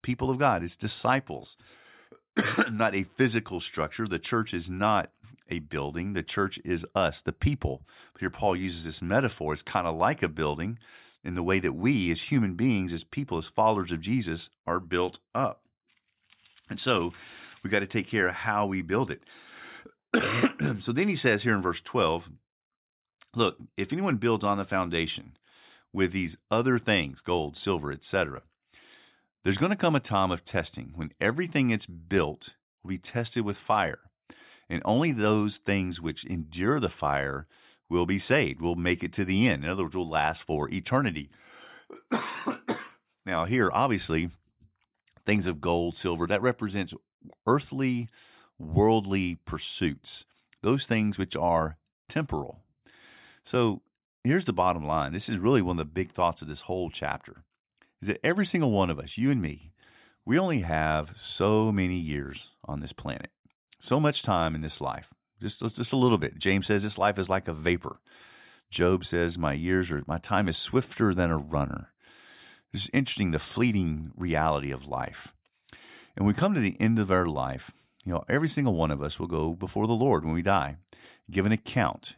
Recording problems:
high frequencies cut off; severe; nothing above 4 kHz

